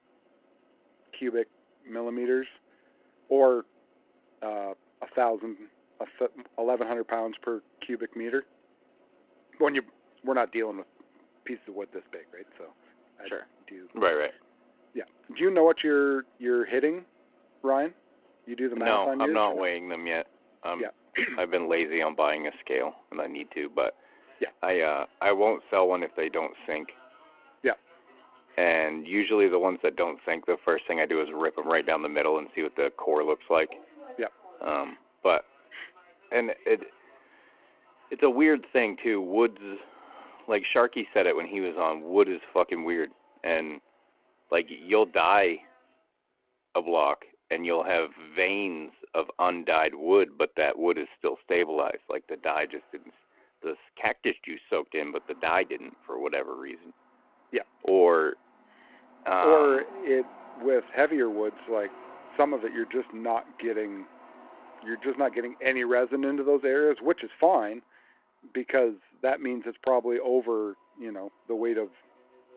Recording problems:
phone-call audio
traffic noise; faint; throughout; 30 dB below the speech

